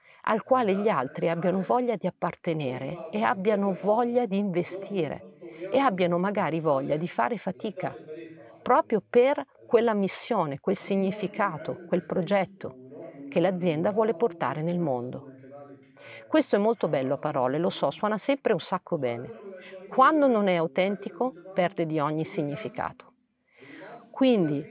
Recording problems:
high frequencies cut off; severe; nothing above 4 kHz
voice in the background; noticeable; throughout; 15 dB below the speech

